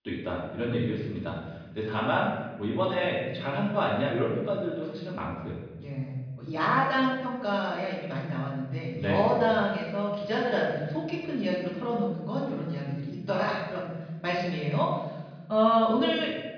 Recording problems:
off-mic speech; far
room echo; noticeable; dies away in 1.3 s
high frequencies cut off; noticeable; nothing above 5.5 kHz

